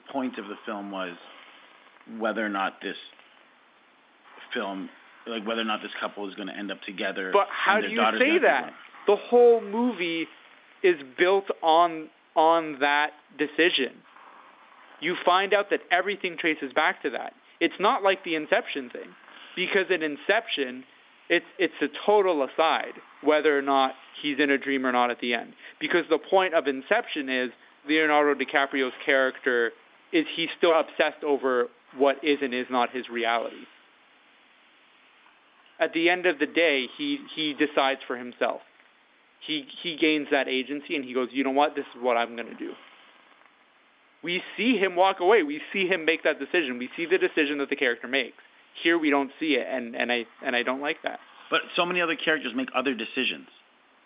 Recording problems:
phone-call audio
hiss; faint; throughout; 25 dB below the speech

